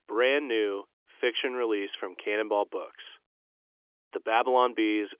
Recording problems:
phone-call audio; nothing above 3.5 kHz

